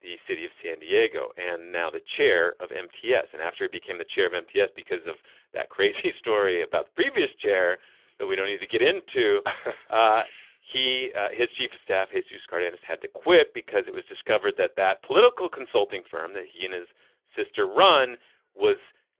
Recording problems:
phone-call audio; nothing above 3.5 kHz

